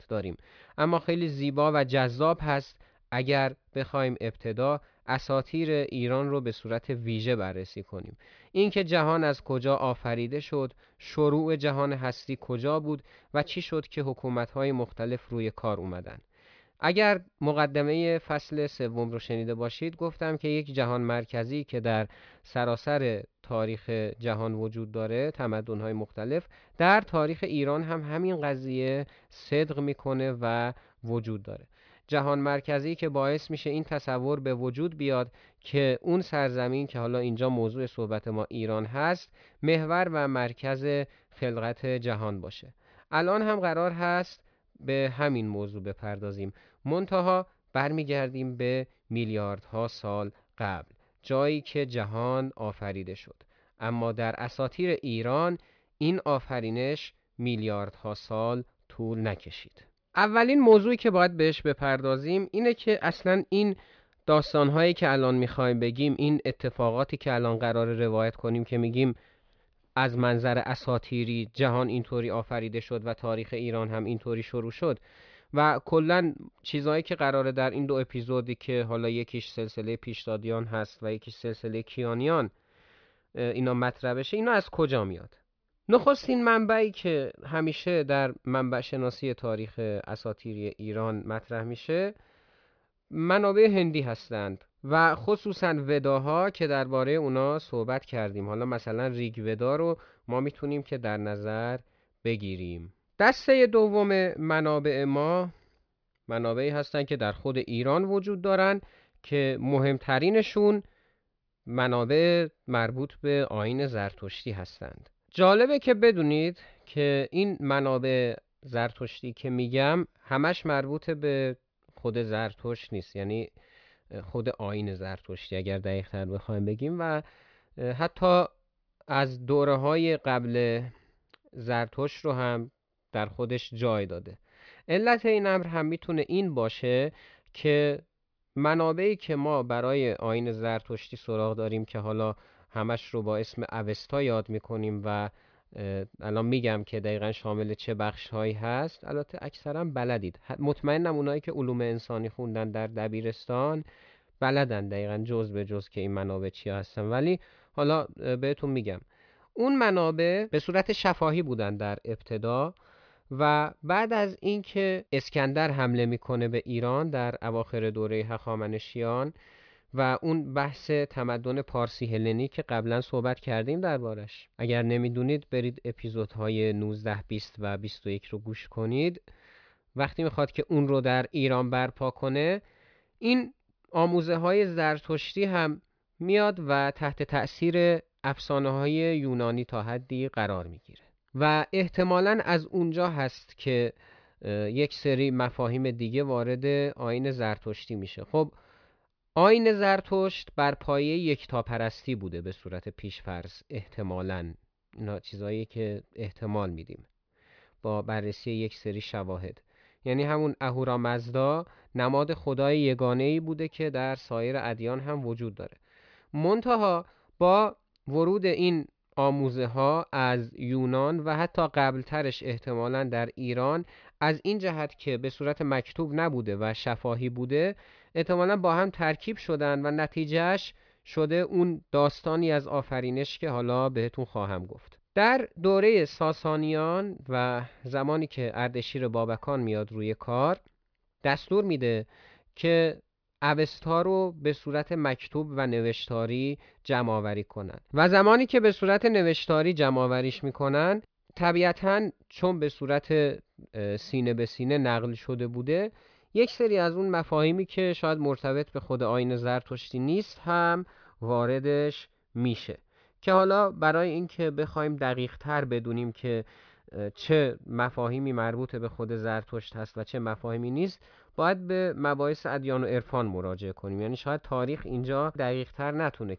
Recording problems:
high frequencies cut off; noticeable; nothing above 5.5 kHz

